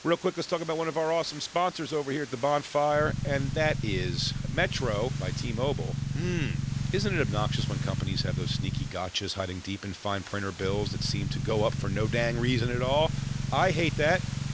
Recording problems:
high frequencies cut off; noticeable; nothing above 8 kHz
hiss; noticeable; throughout; 15 dB below the speech
low rumble; noticeable; from 3 to 9 s and from 11 s on; 15 dB below the speech

